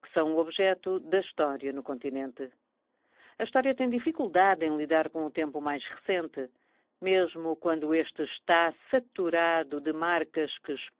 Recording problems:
phone-call audio; nothing above 3.5 kHz

